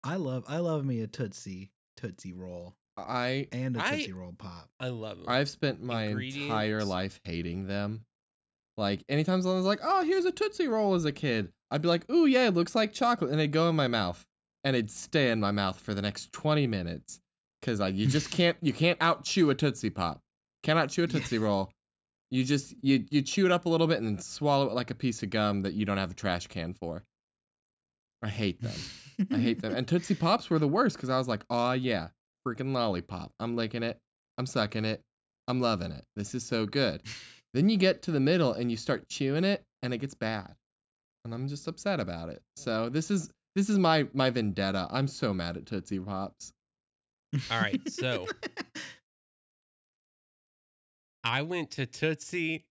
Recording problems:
high frequencies cut off; noticeable; nothing above 8 kHz

